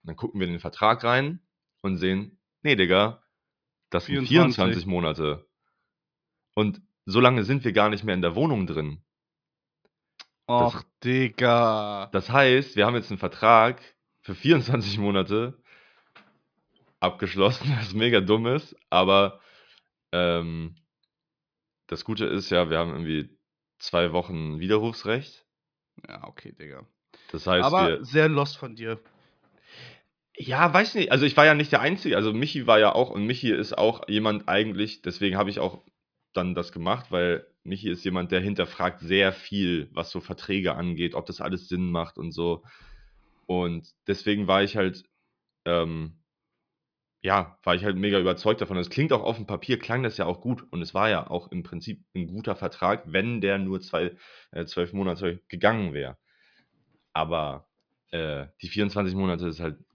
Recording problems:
high frequencies cut off; noticeable; nothing above 5.5 kHz

